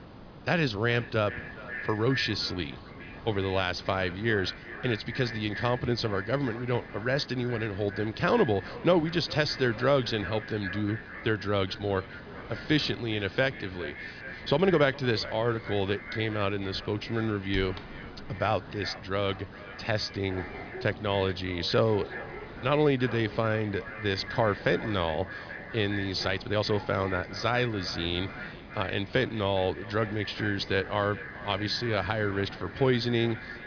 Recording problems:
echo of what is said; noticeable; throughout; 410 ms later, 15 dB below the speech
high frequencies cut off; noticeable; nothing above 5.5 kHz
hiss; noticeable; throughout; 20 dB below the speech
animal sounds; faint; throughout; 20 dB below the speech
uneven, jittery; strongly; from 14 to 32 s

